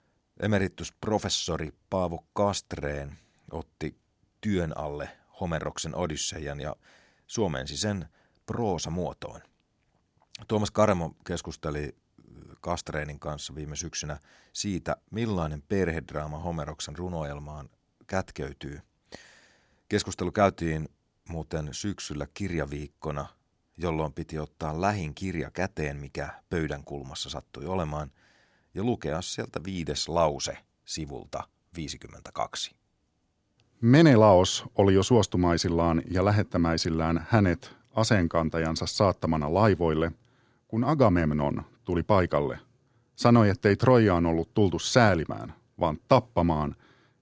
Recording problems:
high frequencies cut off; noticeable; nothing above 8 kHz

